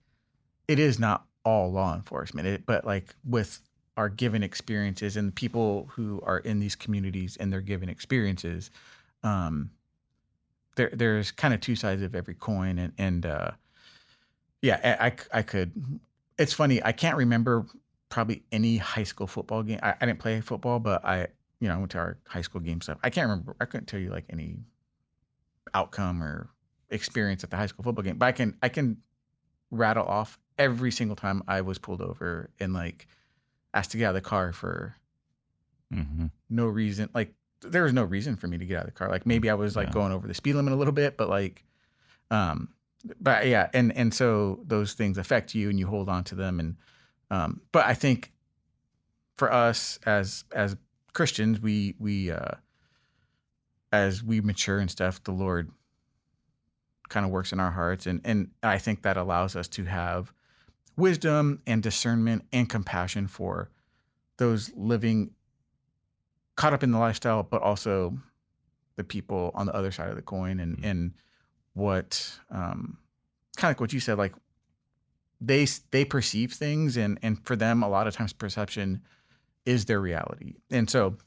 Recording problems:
high frequencies cut off; noticeable; nothing above 8 kHz

